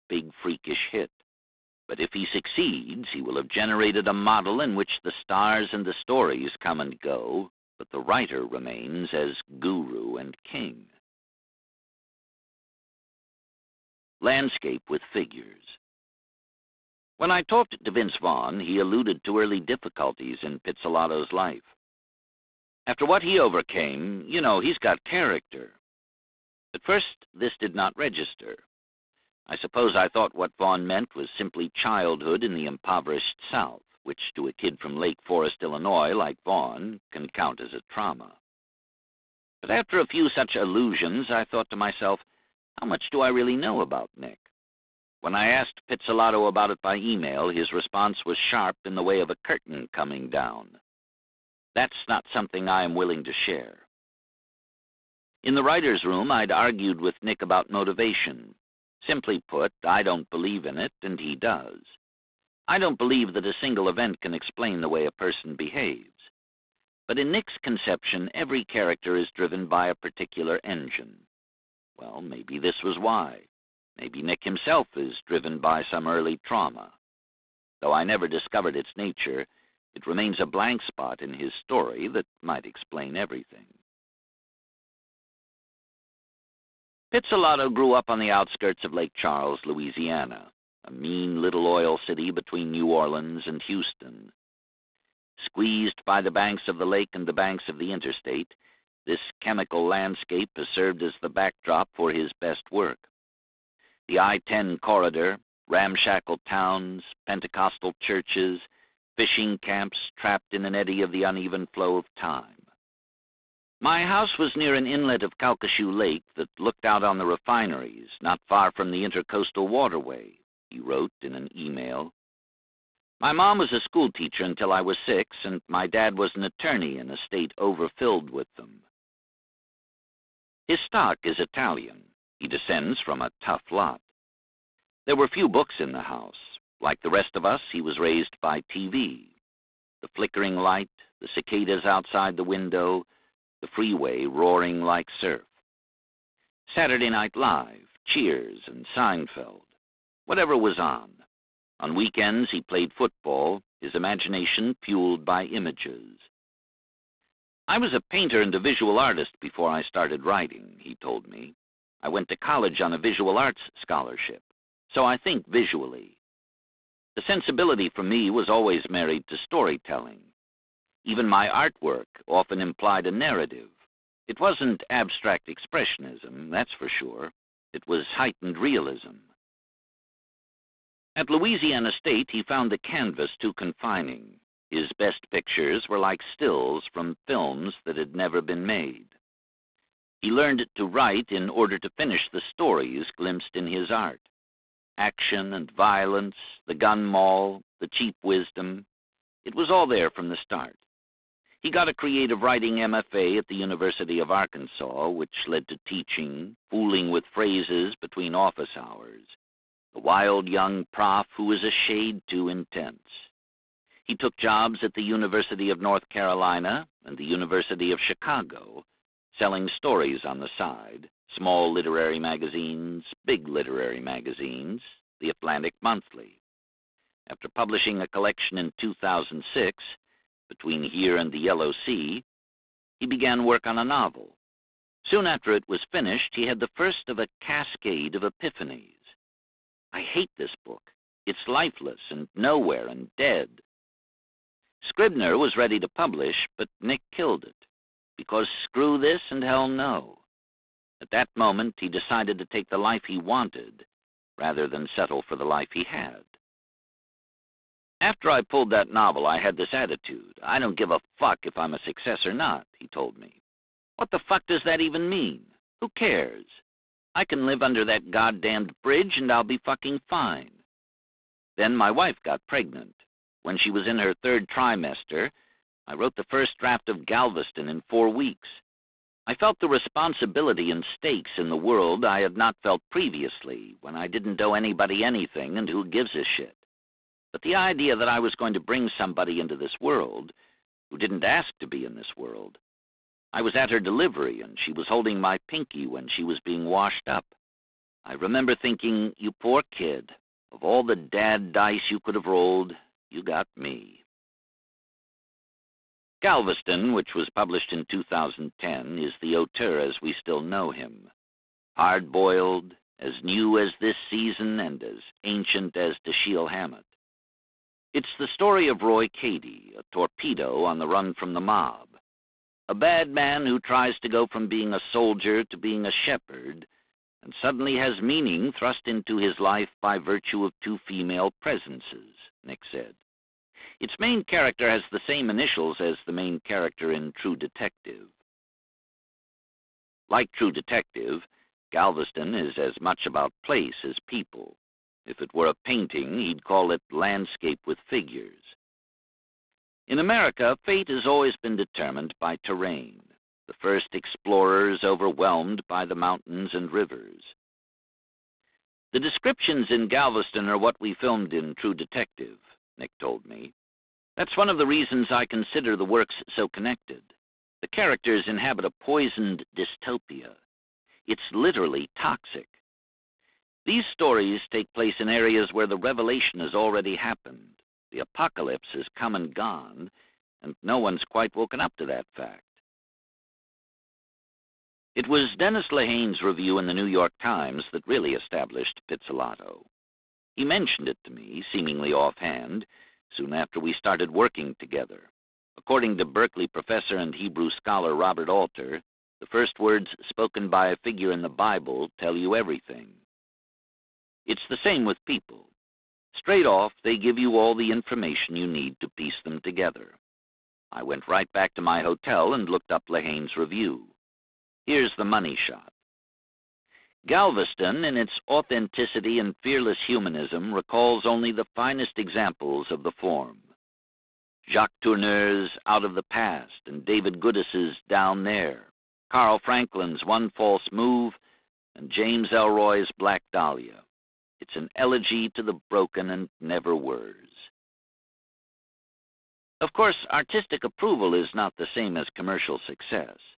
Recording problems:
phone-call audio; poor line; nothing above 3.5 kHz

